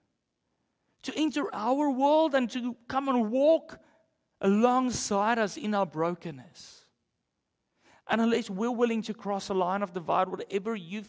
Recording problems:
high frequencies cut off; noticeable; nothing above 8 kHz

